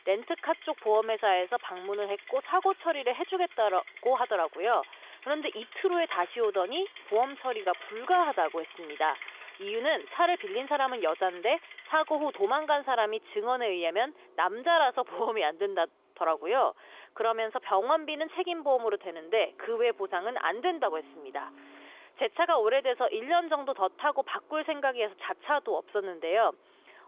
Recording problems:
phone-call audio; nothing above 3.5 kHz
traffic noise; noticeable; throughout; 20 dB below the speech

